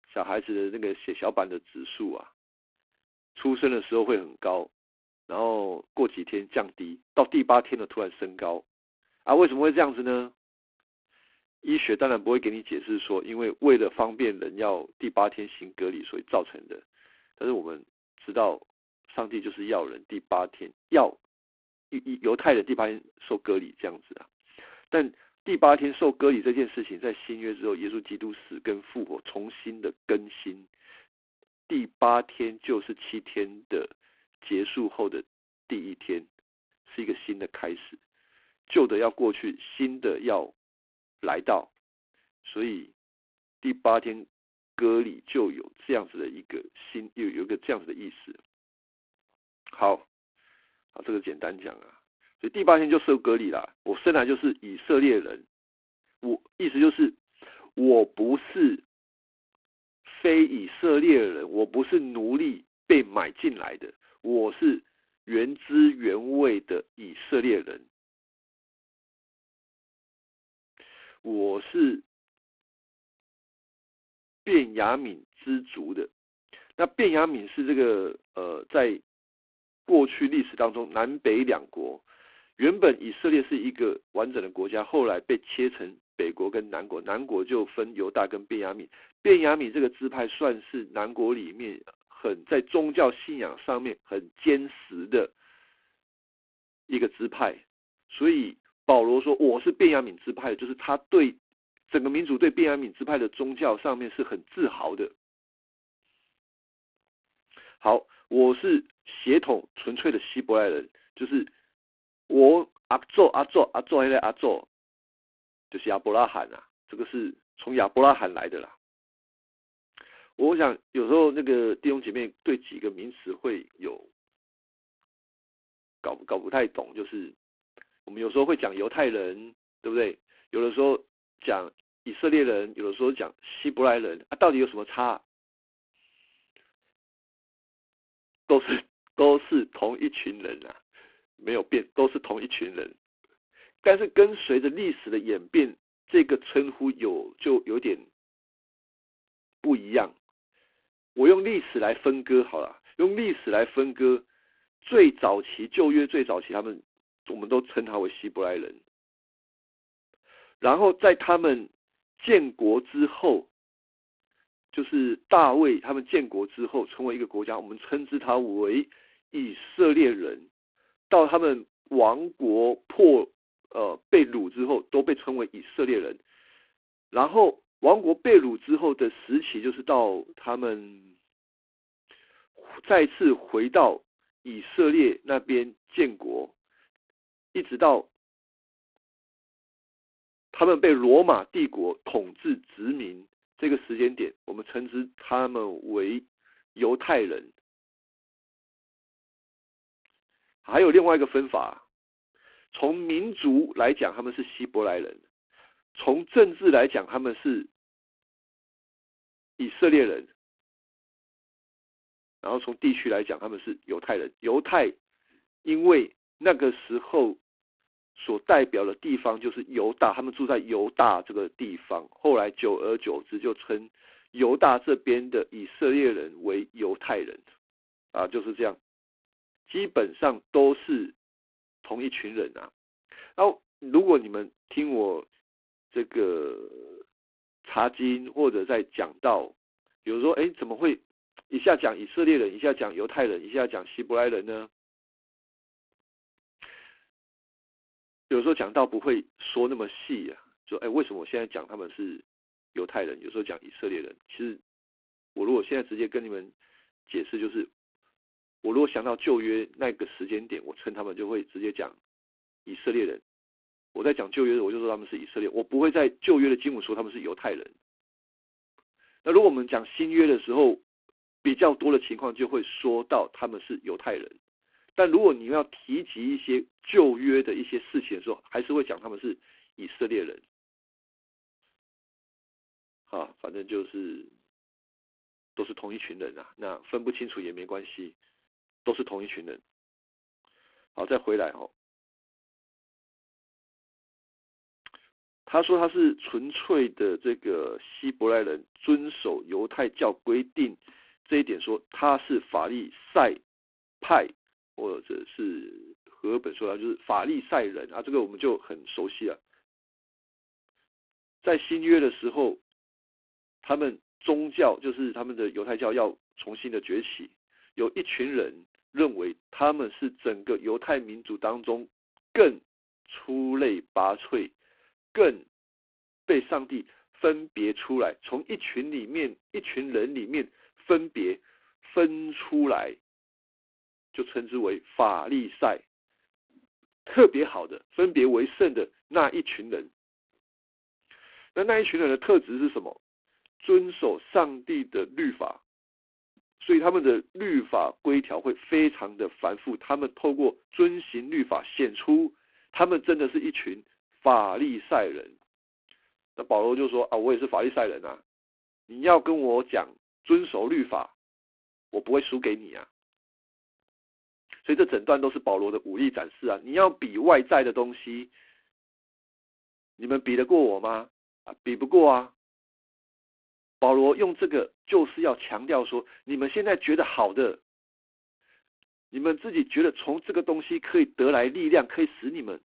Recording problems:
phone-call audio; poor line

